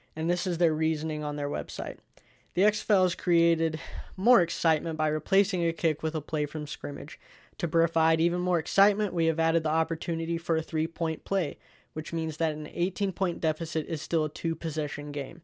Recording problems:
high frequencies cut off; noticeable; nothing above 8 kHz

